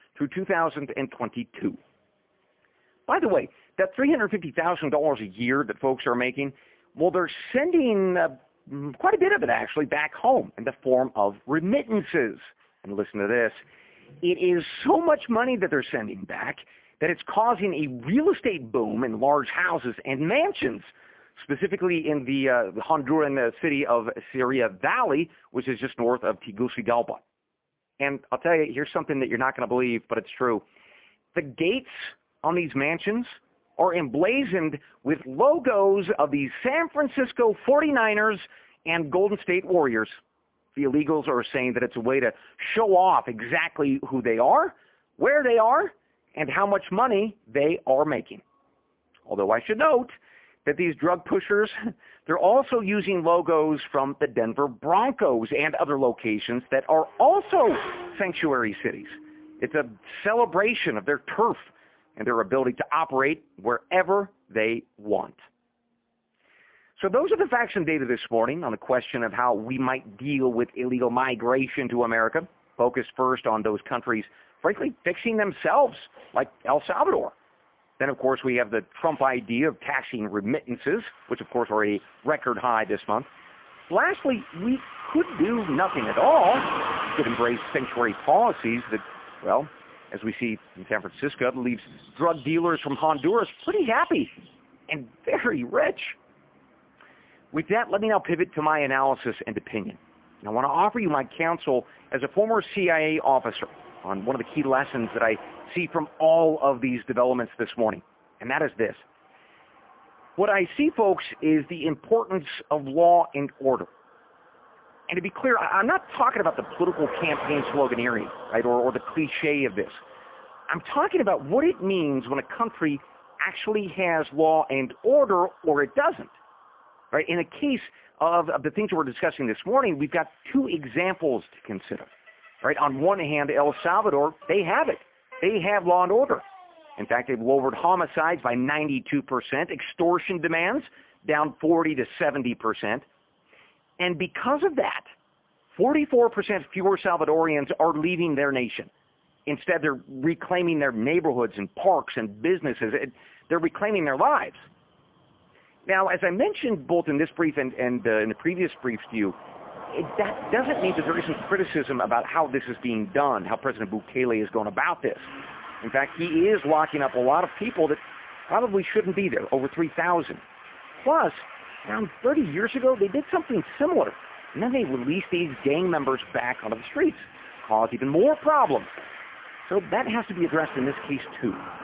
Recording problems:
phone-call audio; poor line
traffic noise; noticeable; throughout; 15 dB below the speech

